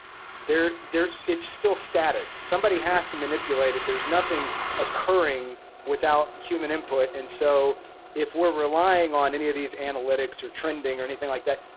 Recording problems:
phone-call audio; poor line; nothing above 4 kHz
traffic noise; loud; throughout; 10 dB below the speech

